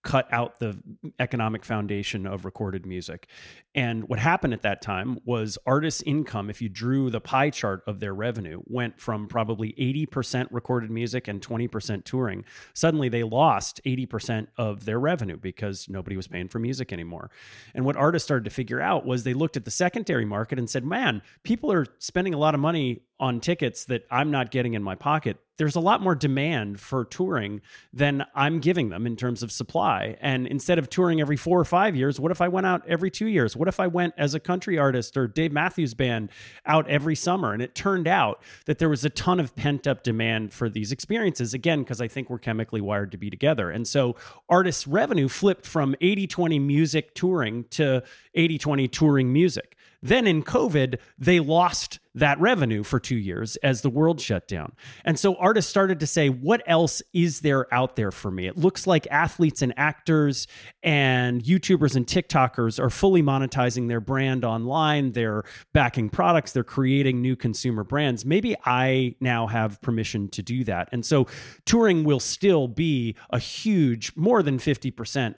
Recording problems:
high frequencies cut off; noticeable; nothing above 8 kHz

